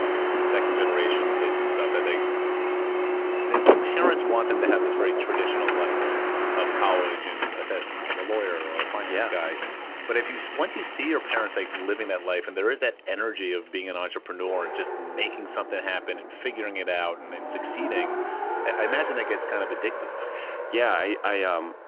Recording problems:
phone-call audio
traffic noise; very loud; throughout; 2 dB above the speech

